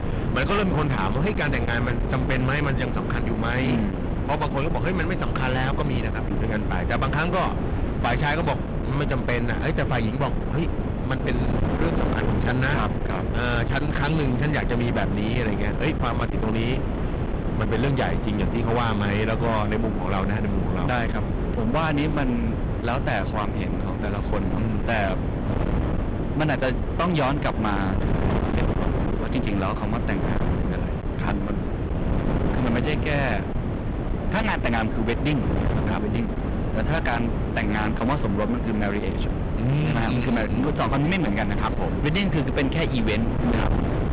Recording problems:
distortion; heavy; 28% of the sound clipped
high frequencies cut off; severe; nothing above 4 kHz
wind noise on the microphone; heavy; 5 dB below the speech

